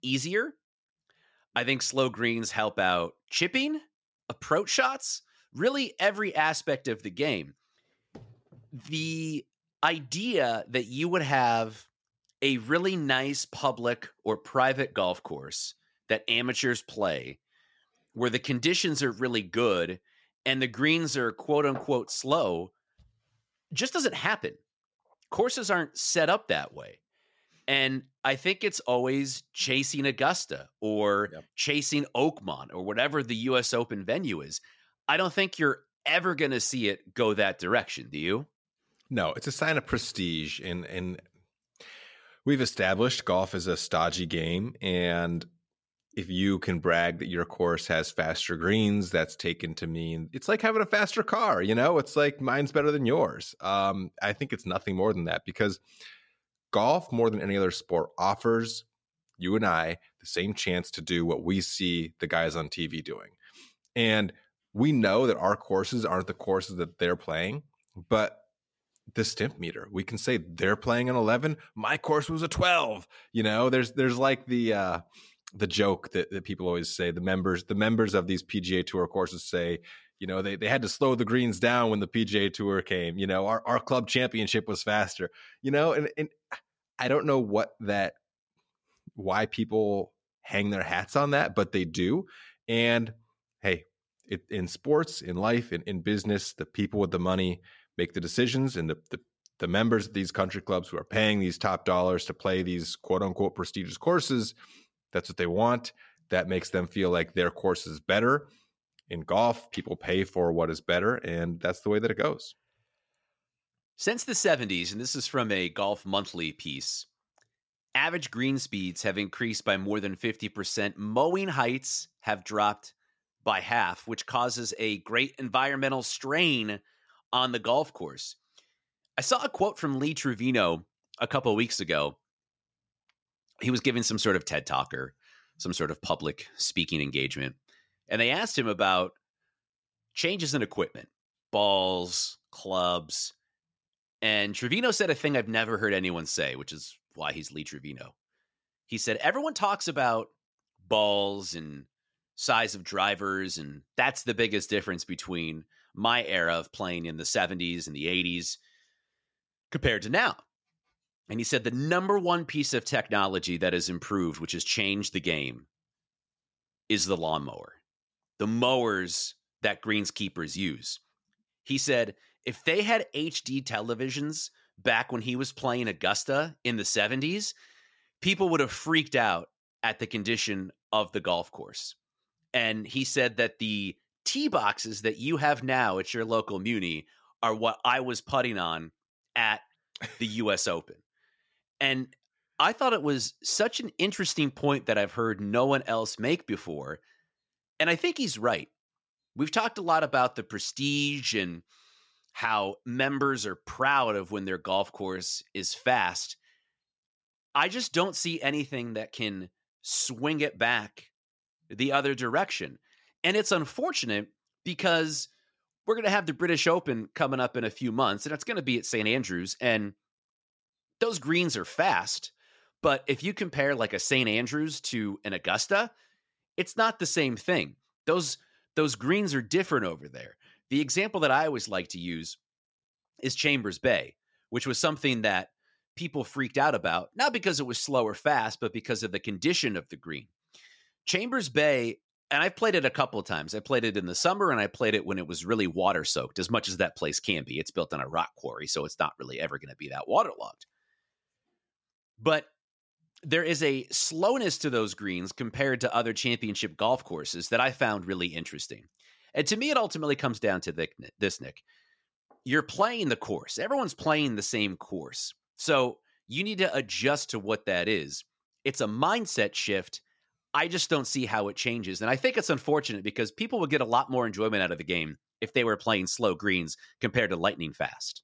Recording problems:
high frequencies cut off; noticeable; nothing above 8 kHz

